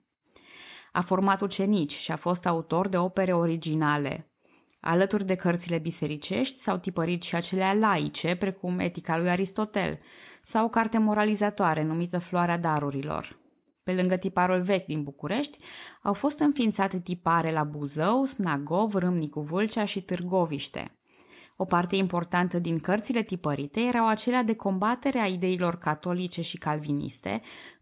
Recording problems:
high frequencies cut off; severe; nothing above 4 kHz

